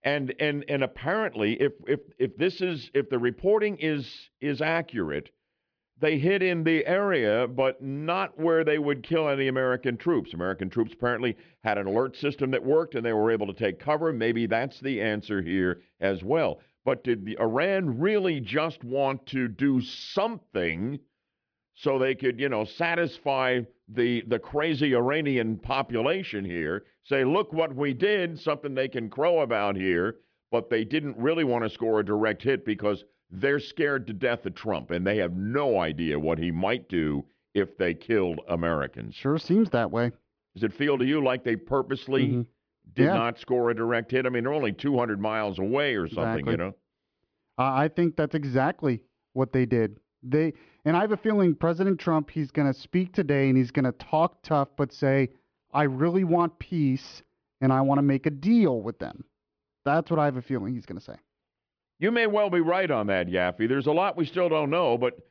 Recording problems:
high frequencies cut off; noticeable; nothing above 5.5 kHz

